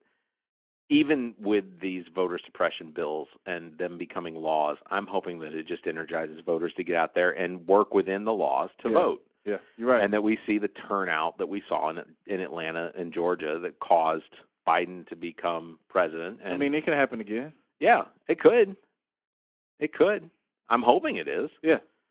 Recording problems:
phone-call audio

